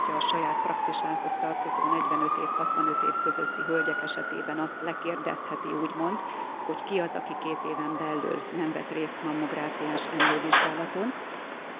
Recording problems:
phone-call audio; nothing above 3.5 kHz
traffic noise; very loud; throughout; 4 dB above the speech

